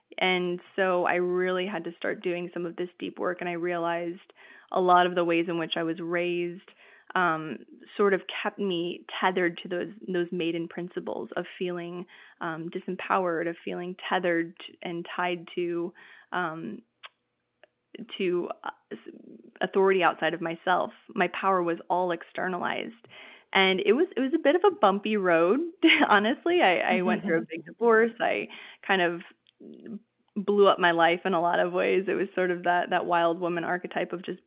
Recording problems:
phone-call audio; nothing above 3.5 kHz

